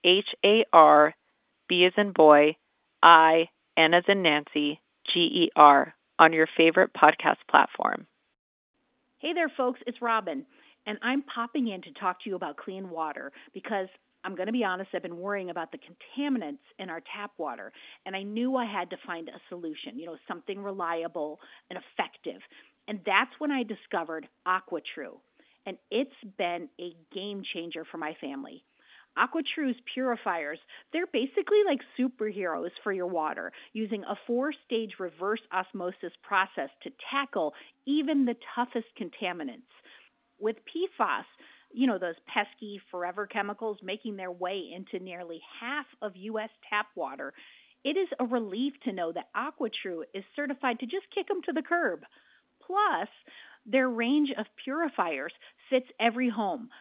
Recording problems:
phone-call audio; nothing above 3.5 kHz

